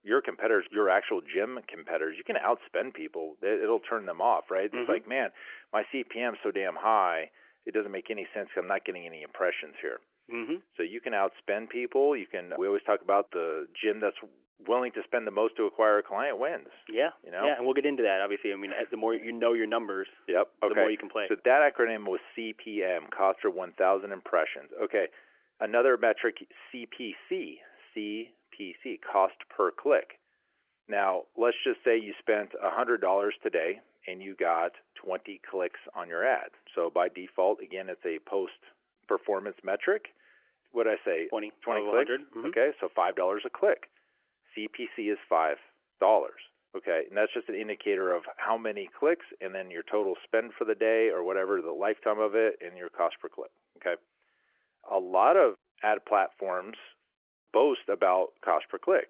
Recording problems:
phone-call audio

